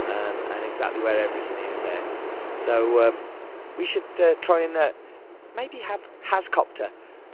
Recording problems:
phone-call audio; nothing above 4 kHz
wind in the background; loud; throughout; 8 dB below the speech

